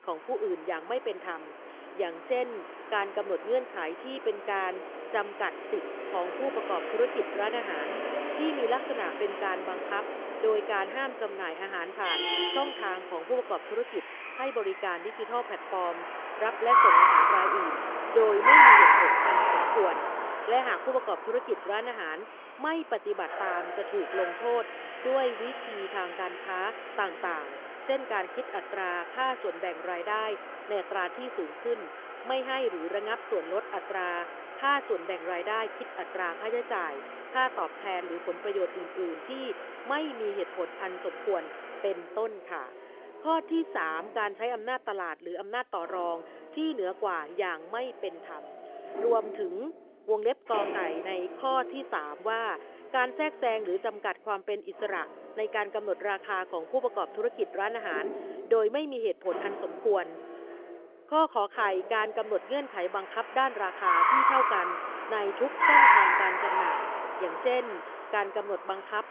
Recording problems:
phone-call audio
traffic noise; very loud; throughout; 7 dB above the speech

